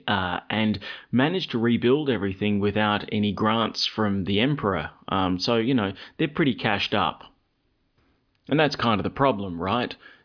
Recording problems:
high frequencies cut off; noticeable; nothing above 5.5 kHz

